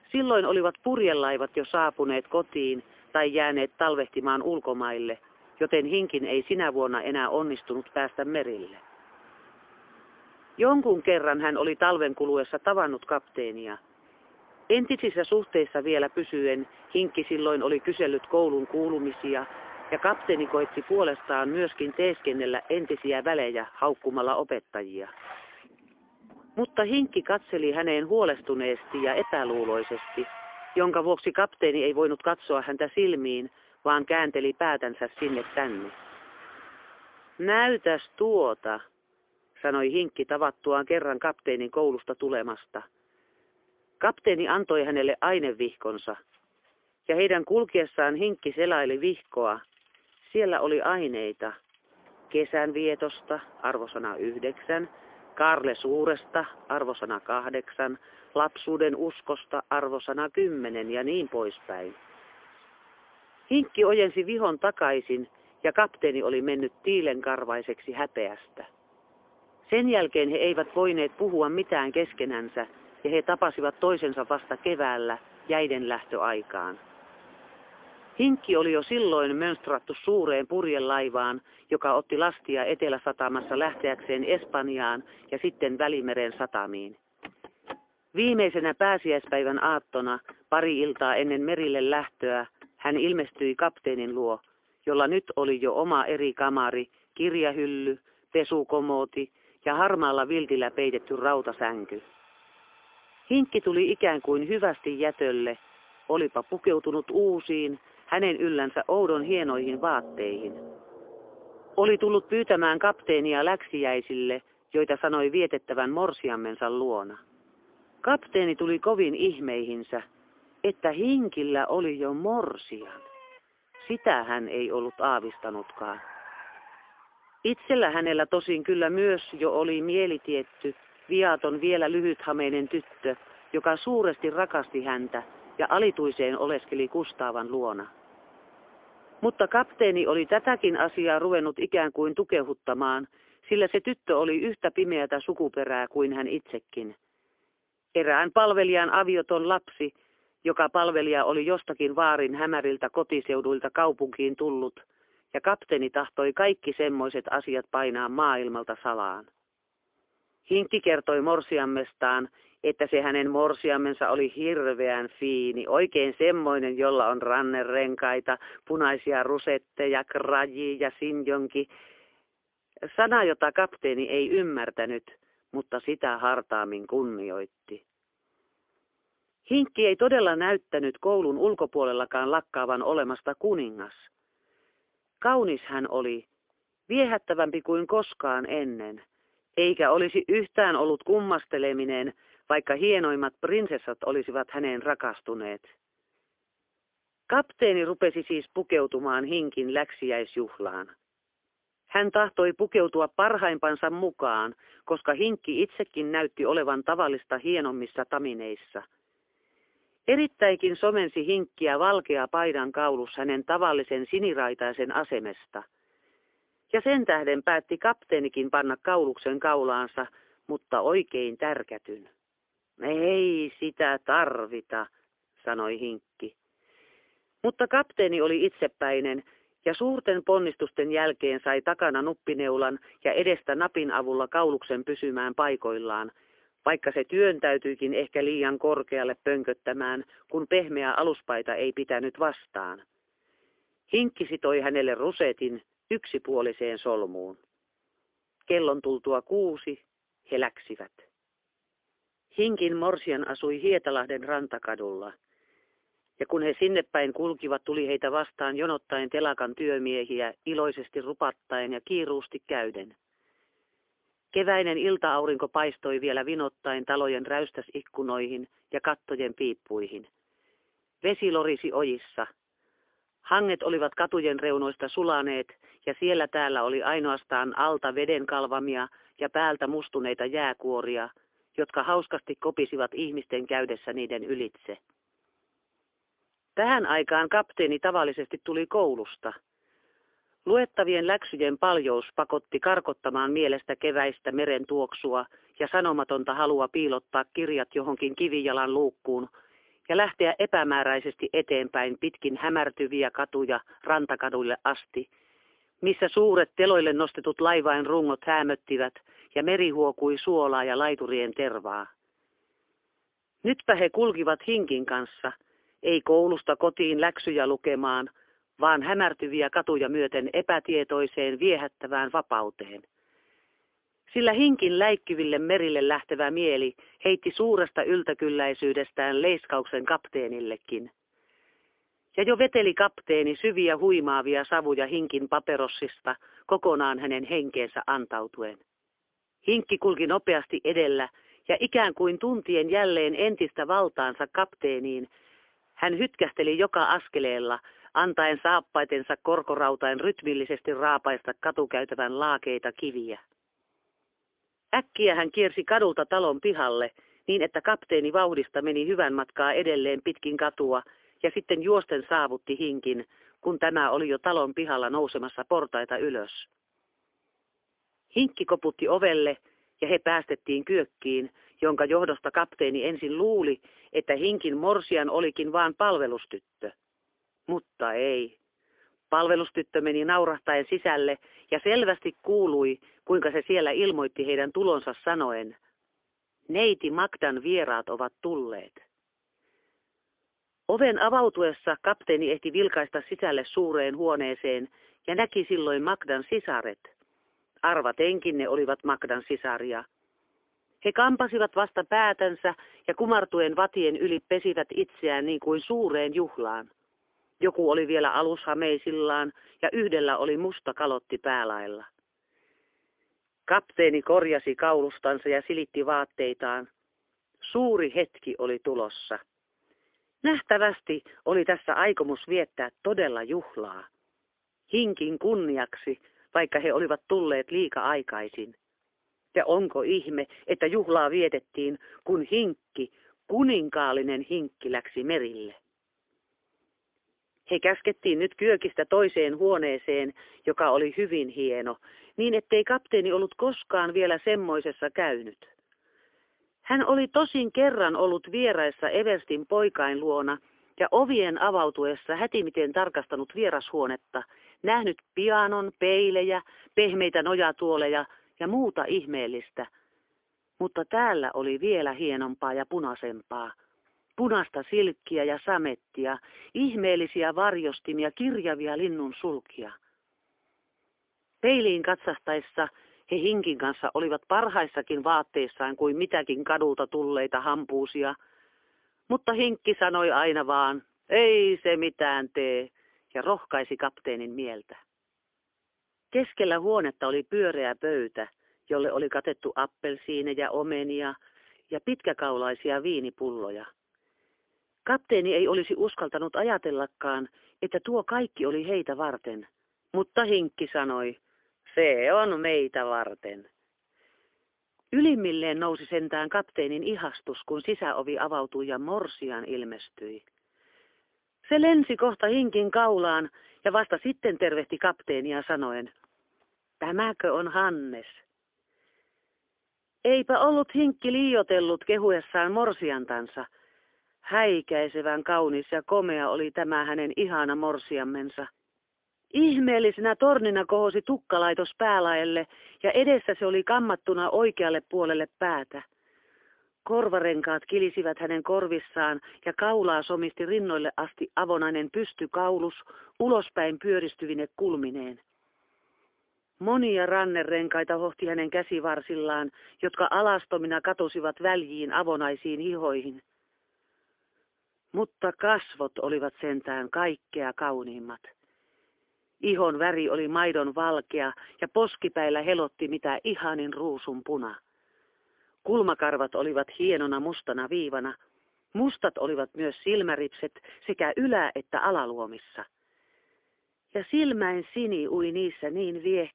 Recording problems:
phone-call audio; poor line; nothing above 3.5 kHz
traffic noise; faint; until 2:21; 25 dB below the speech

